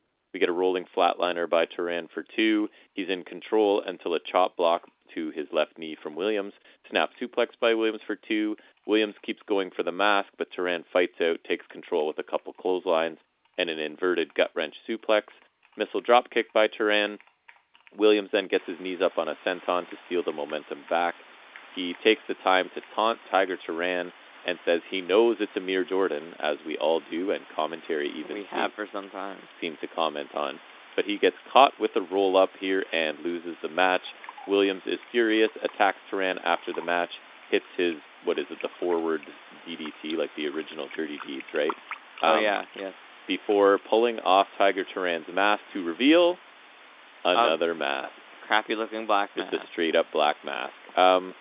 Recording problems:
phone-call audio; nothing above 3.5 kHz
household noises; faint; throughout; 25 dB below the speech
hiss; faint; from 19 s on; 20 dB below the speech

